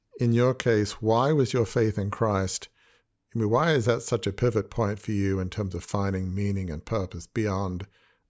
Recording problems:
high frequencies cut off; noticeable; nothing above 8 kHz

